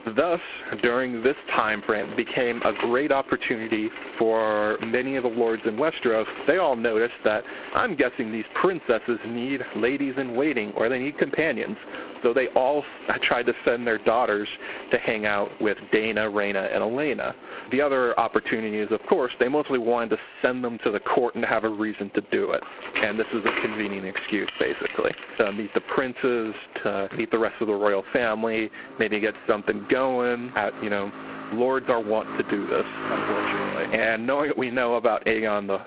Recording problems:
phone-call audio; poor line; nothing above 4 kHz
squashed, flat; somewhat, background pumping
traffic noise; noticeable; throughout; 10 dB below the speech

